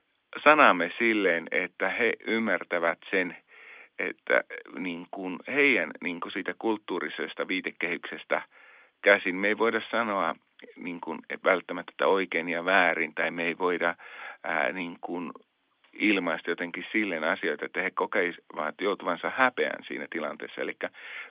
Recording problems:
phone-call audio; nothing above 3.5 kHz

